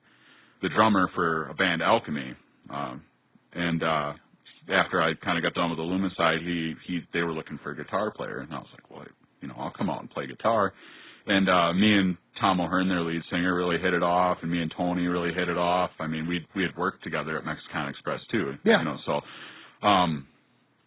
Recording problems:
garbled, watery; badly
high frequencies cut off; severe; nothing above 4 kHz

